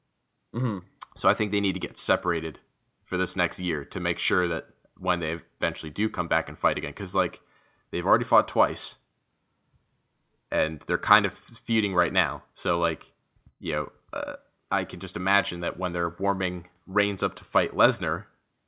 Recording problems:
high frequencies cut off; severe; nothing above 4 kHz

